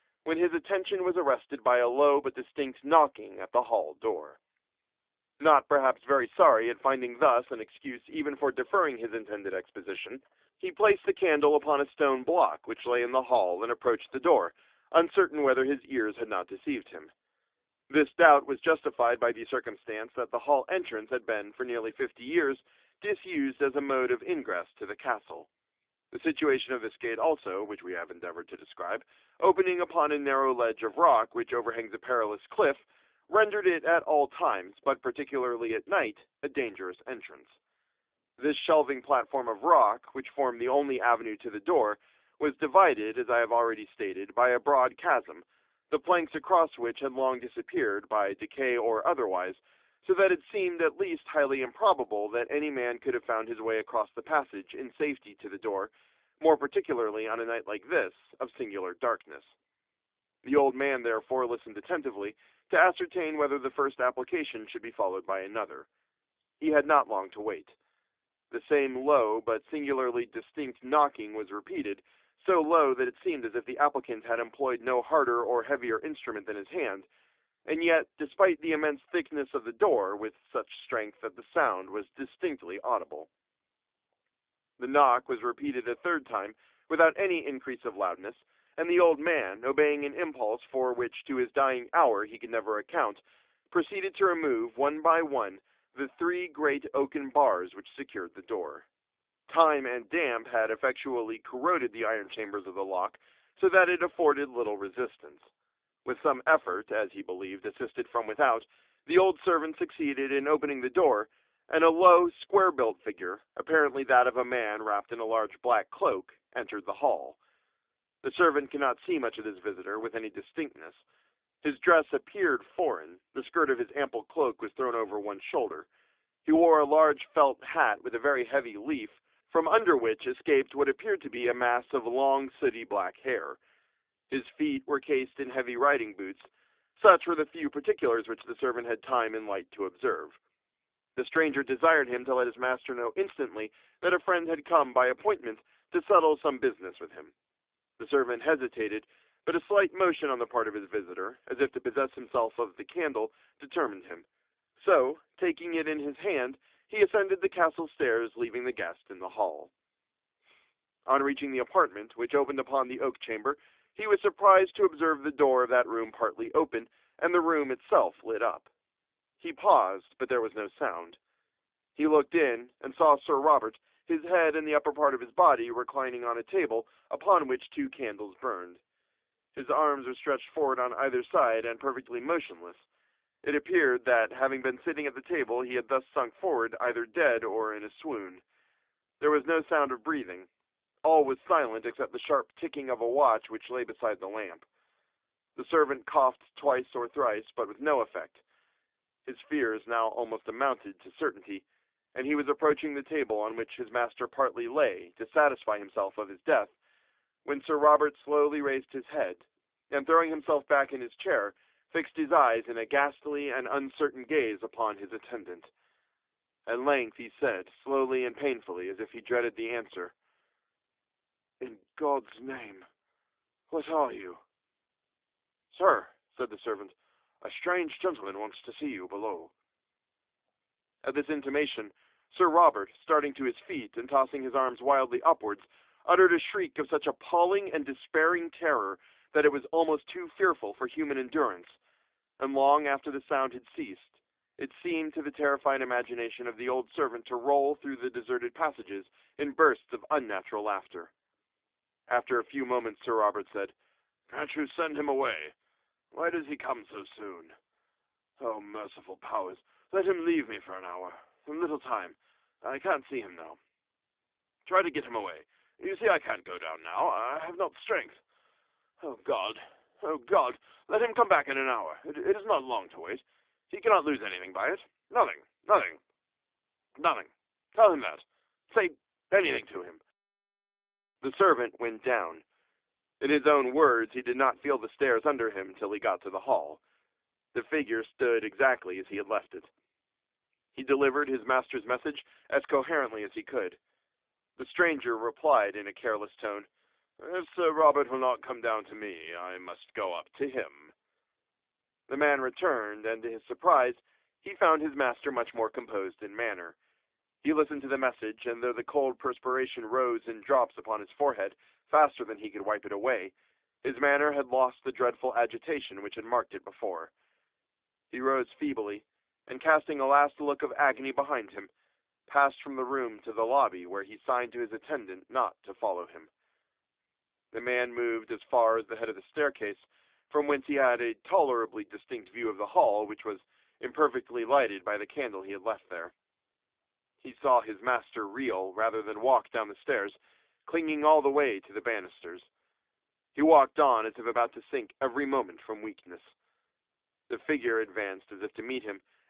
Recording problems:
phone-call audio; nothing above 3.5 kHz

